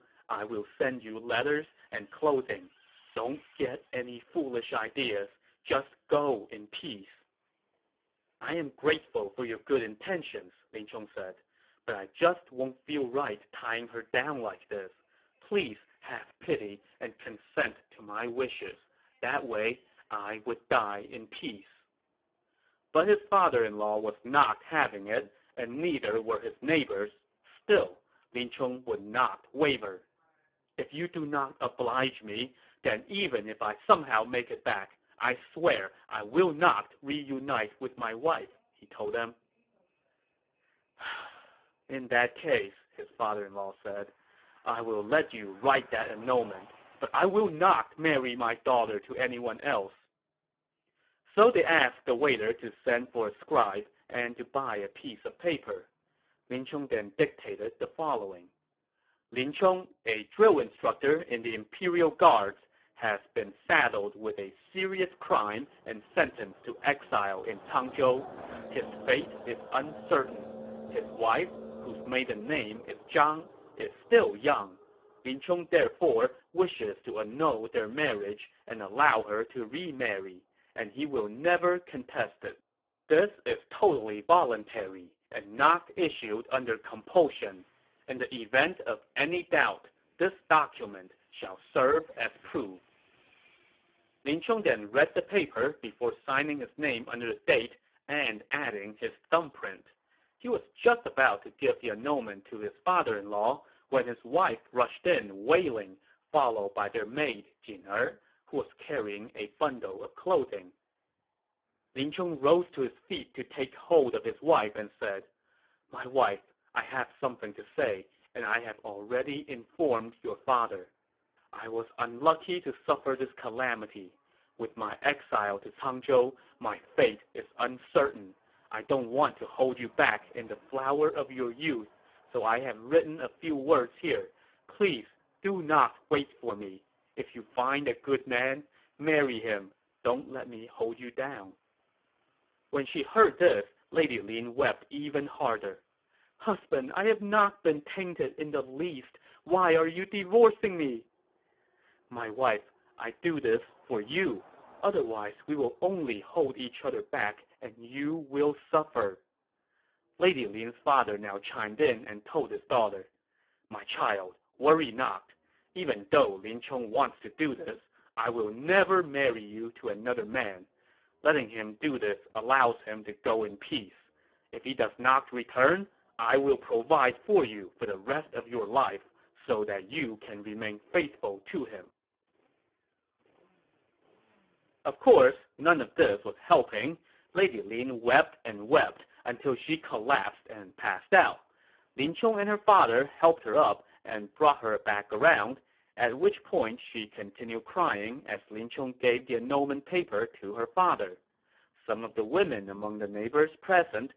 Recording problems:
phone-call audio; poor line
traffic noise; faint; throughout; 20 dB below the speech

